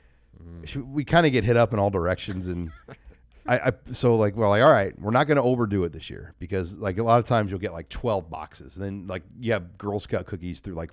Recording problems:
high frequencies cut off; severe; nothing above 4 kHz

